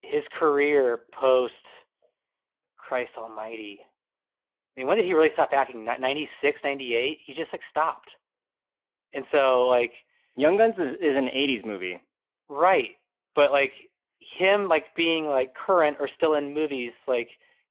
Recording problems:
phone-call audio

